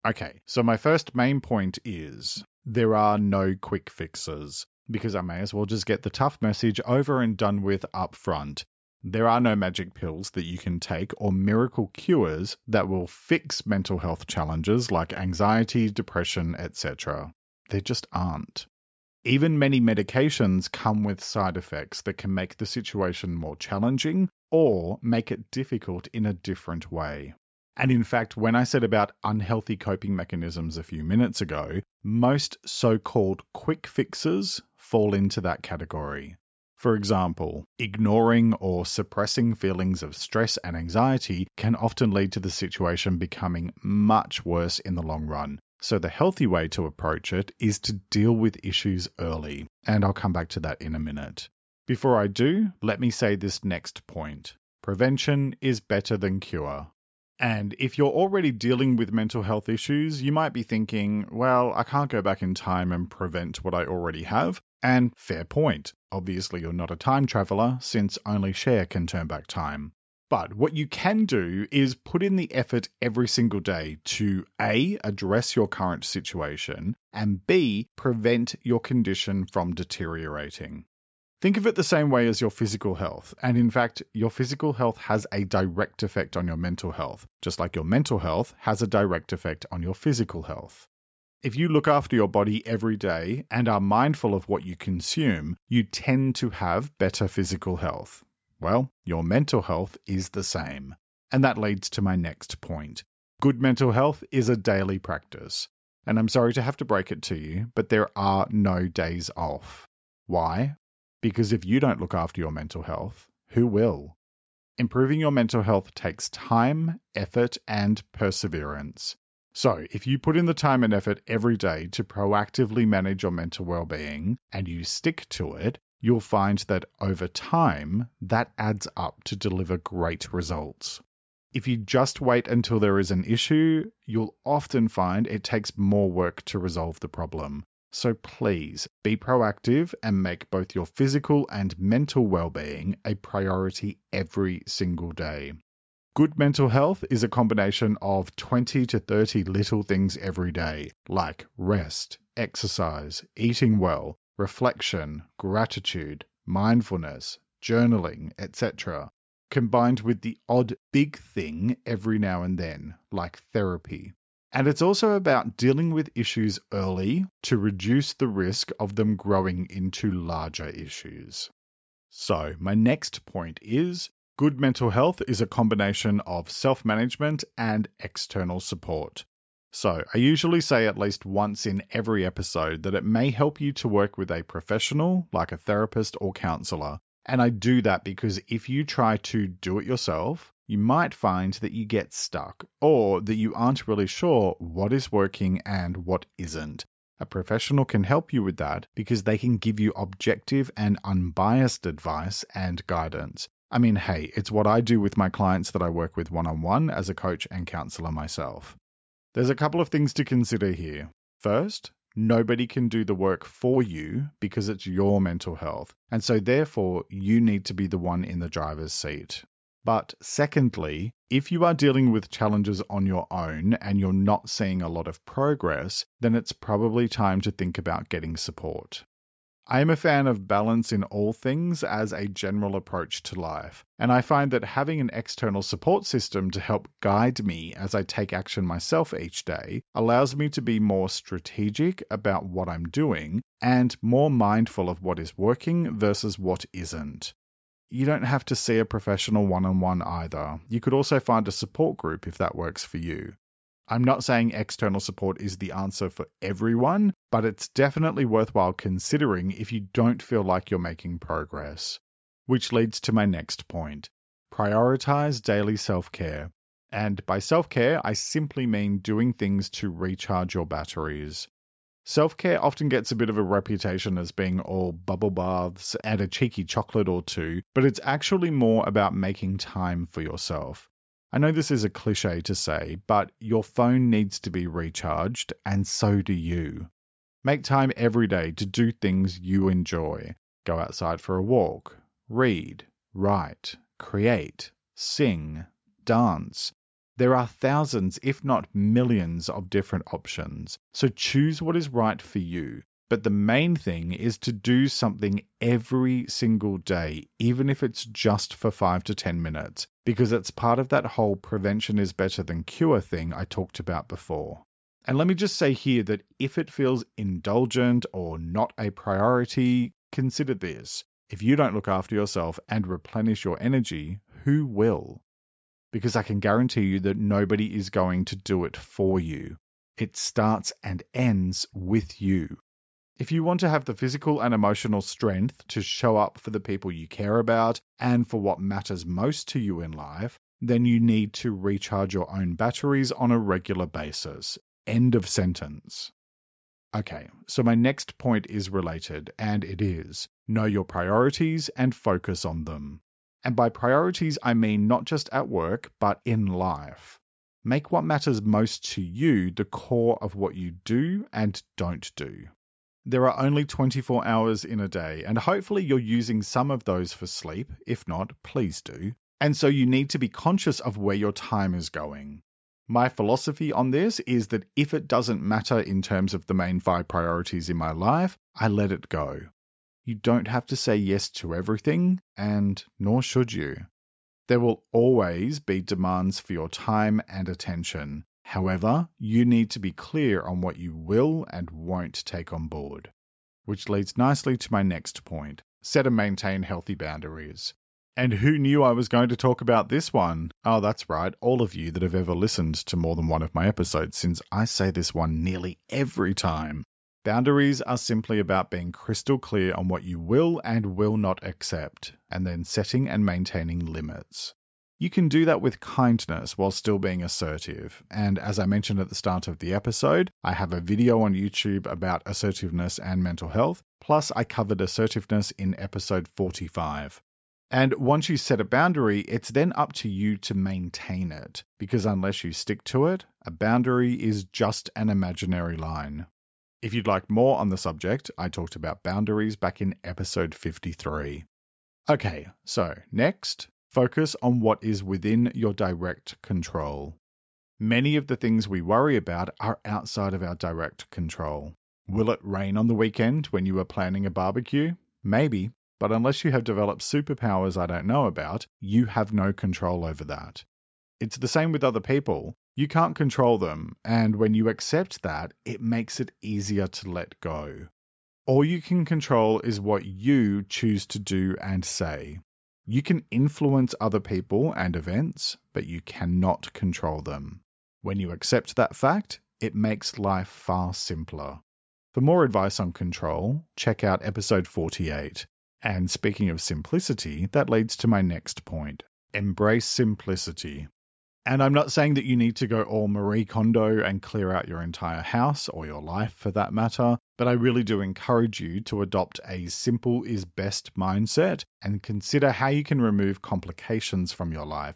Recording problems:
high frequencies cut off; noticeable; nothing above 8 kHz

